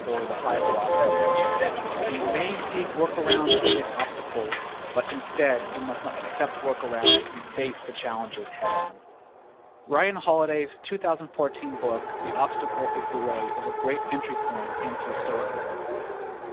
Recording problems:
phone-call audio; poor line
traffic noise; very loud; throughout; 2 dB above the speech

